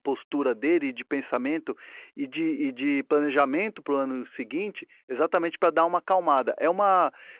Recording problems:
phone-call audio

